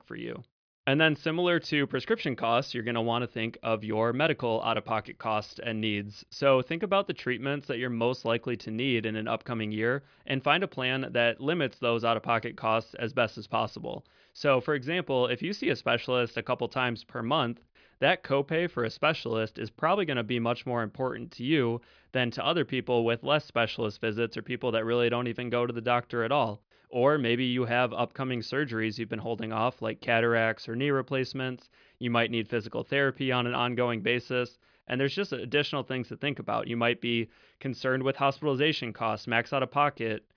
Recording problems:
high frequencies cut off; noticeable; nothing above 5.5 kHz

